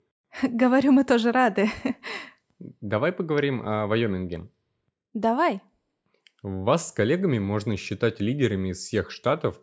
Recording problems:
high frequencies cut off; noticeable; nothing above 8 kHz

